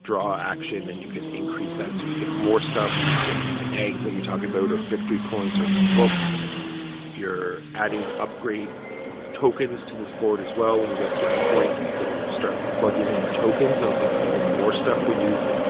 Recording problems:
phone-call audio; nothing above 3.5 kHz
traffic noise; very loud; throughout; 2 dB above the speech

